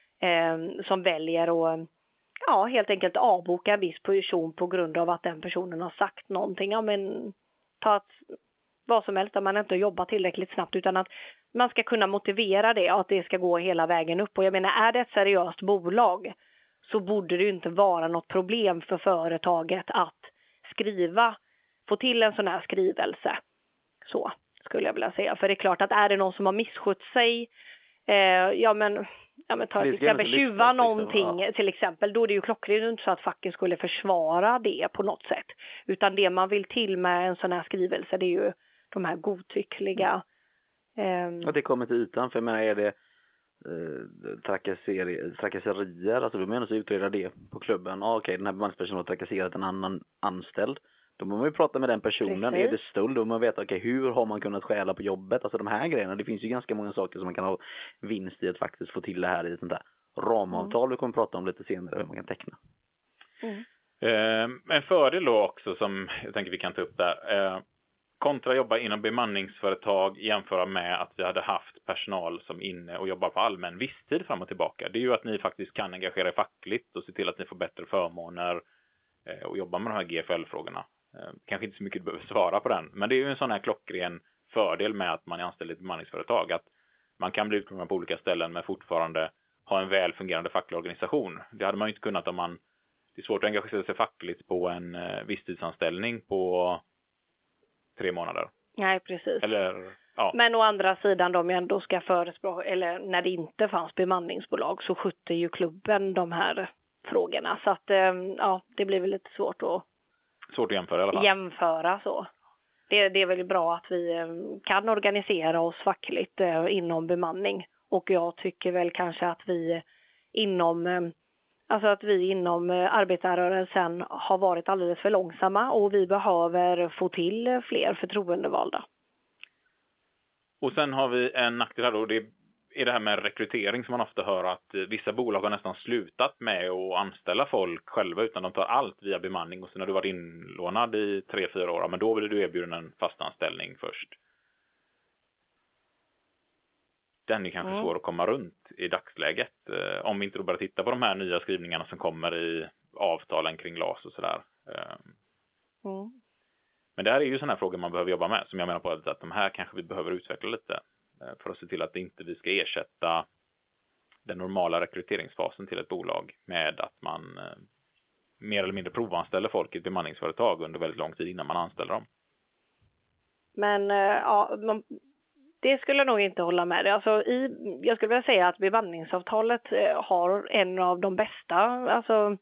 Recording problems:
phone-call audio; nothing above 3.5 kHz

